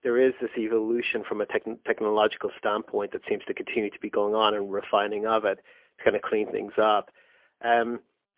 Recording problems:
phone-call audio; poor line; nothing above 3.5 kHz

